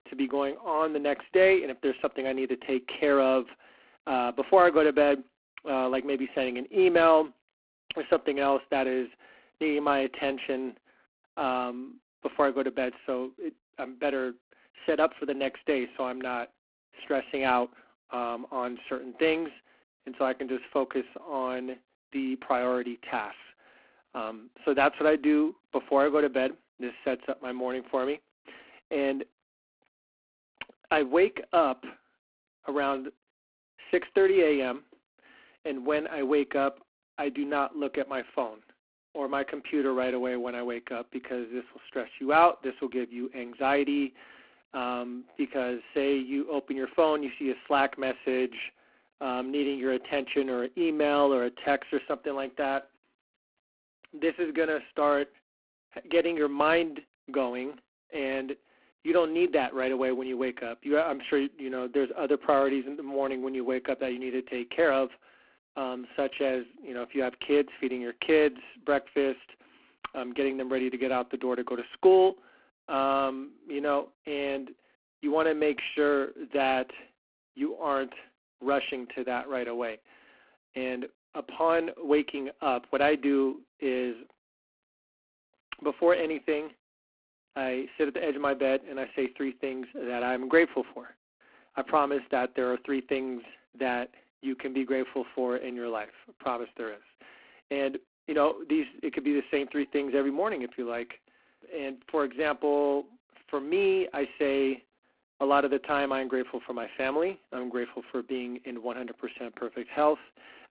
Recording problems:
phone-call audio; poor line; nothing above 3.5 kHz

